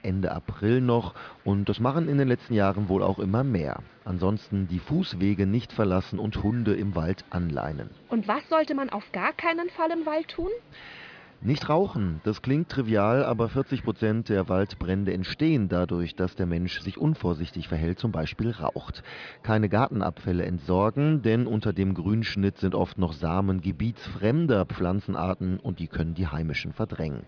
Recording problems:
high frequencies cut off; noticeable; nothing above 5.5 kHz
murmuring crowd; faint; throughout; 25 dB below the speech

